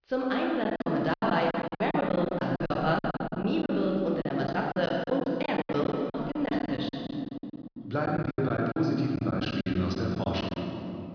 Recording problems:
room echo; noticeable; dies away in 3 s
high frequencies cut off; noticeable; nothing above 5.5 kHz
off-mic speech; somewhat distant
choppy; very; 17% of the speech affected

